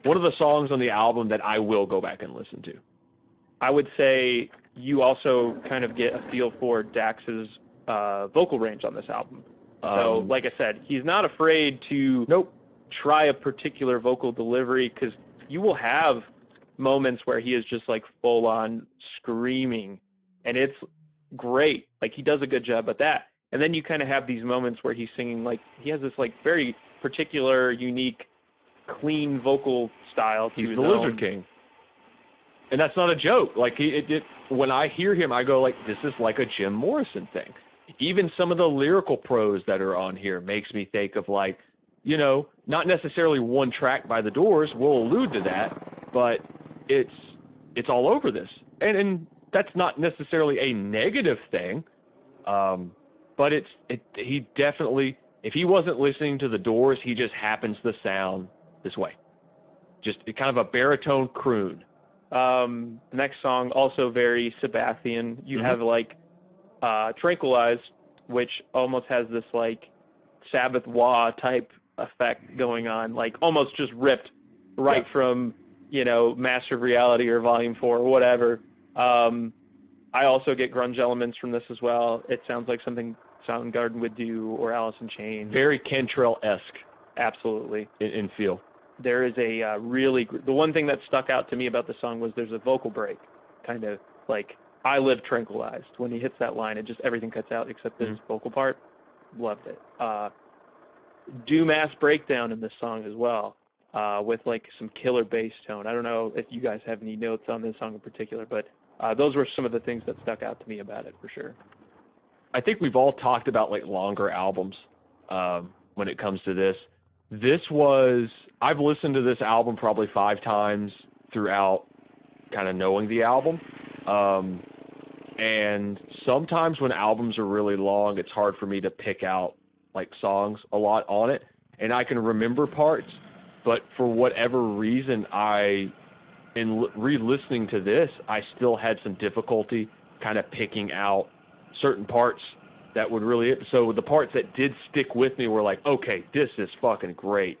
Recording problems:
phone-call audio
traffic noise; faint; throughout; 25 dB below the speech

